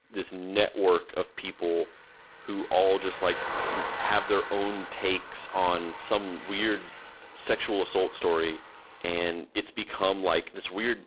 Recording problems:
phone-call audio; poor line; nothing above 3.5 kHz
traffic noise; loud; throughout; 9 dB below the speech

